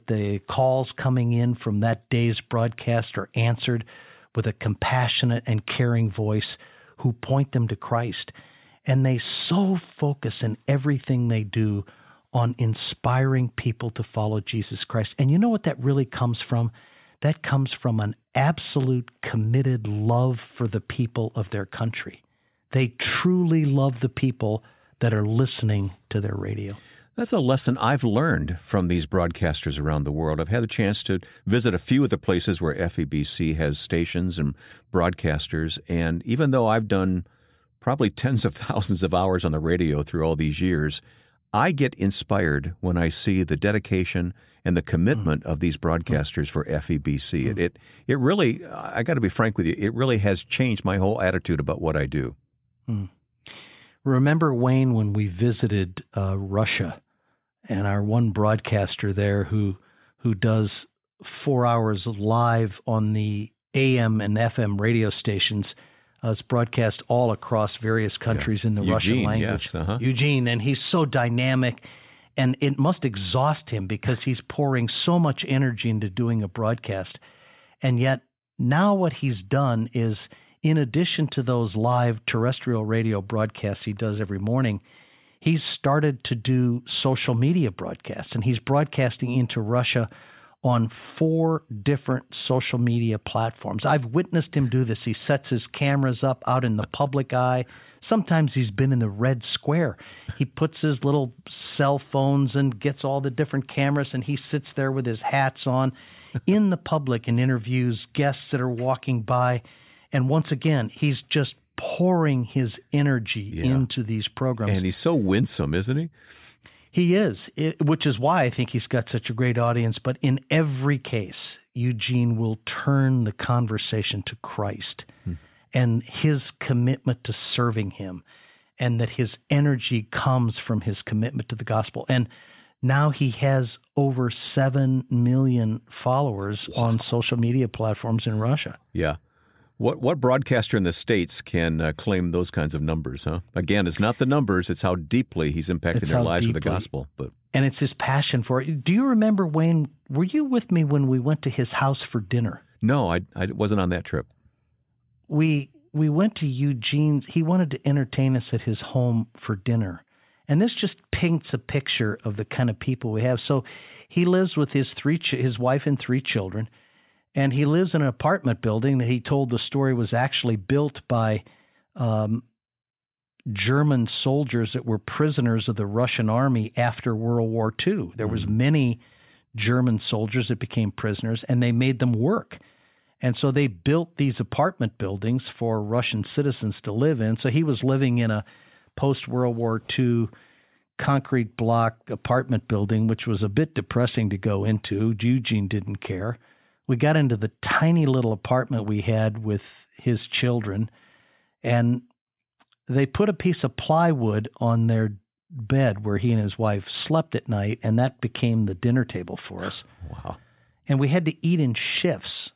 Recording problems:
high frequencies cut off; severe; nothing above 4 kHz

